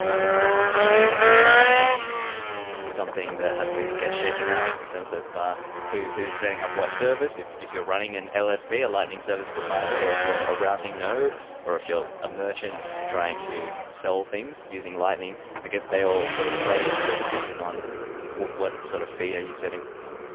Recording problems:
phone-call audio; poor line; nothing above 3 kHz
traffic noise; very loud; throughout; 5 dB above the speech

